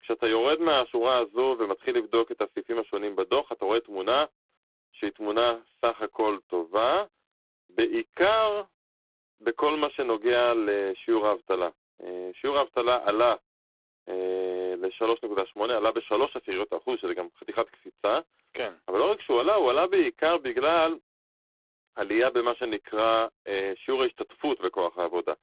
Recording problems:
phone-call audio; poor line

